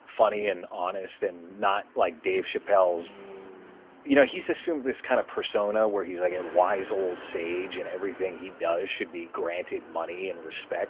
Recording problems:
phone-call audio; nothing above 3.5 kHz
traffic noise; noticeable; throughout; 20 dB below the speech

